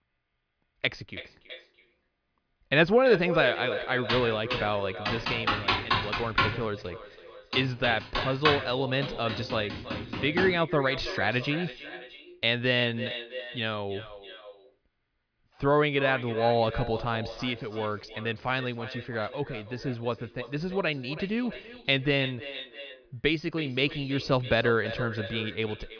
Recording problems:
echo of what is said; strong; throughout; 330 ms later, 10 dB below the speech
high frequencies cut off; noticeable; nothing above 5.5 kHz
keyboard typing; loud; from 4 to 11 s; peak 3 dB above the speech

